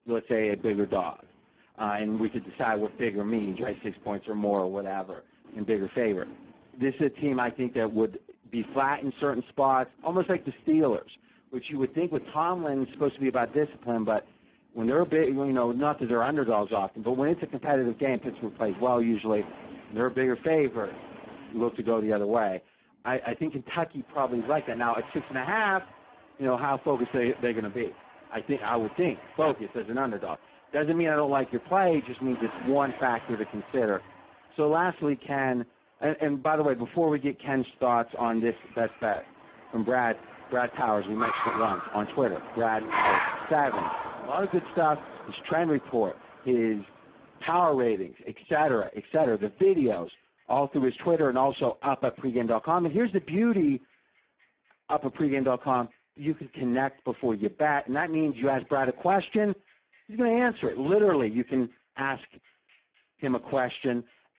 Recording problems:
phone-call audio; poor line
traffic noise; noticeable; throughout; 10 dB below the speech

